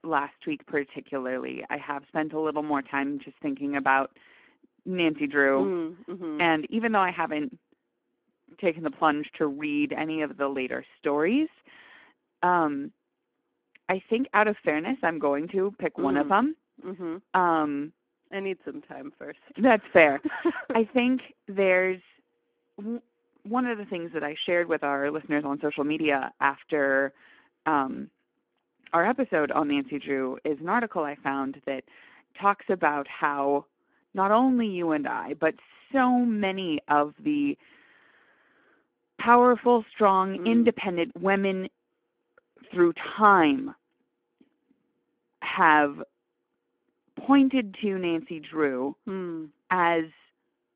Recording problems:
phone-call audio

